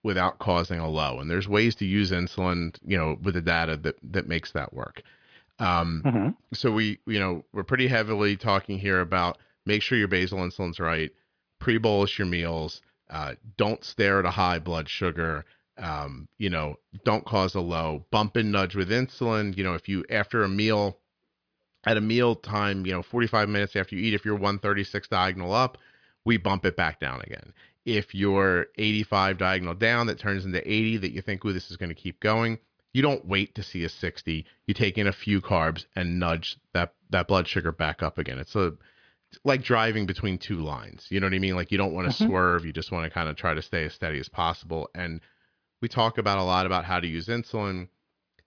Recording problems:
high frequencies cut off; noticeable; nothing above 5.5 kHz

